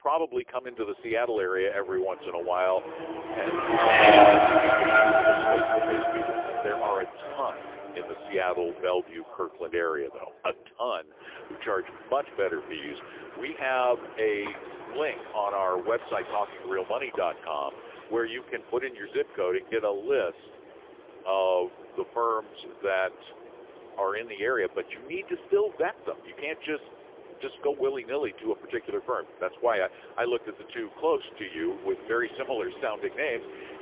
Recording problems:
phone-call audio; poor line; nothing above 3.5 kHz
traffic noise; very loud; throughout; 8 dB above the speech

